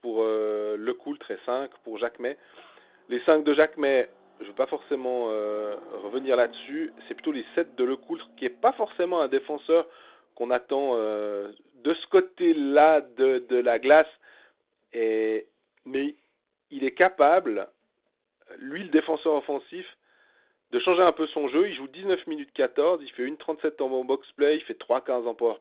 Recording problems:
phone-call audio
traffic noise; faint; throughout; 30 dB below the speech

